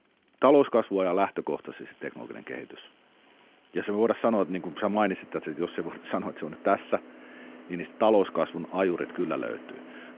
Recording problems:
phone-call audio
traffic noise; faint; throughout; 20 dB below the speech

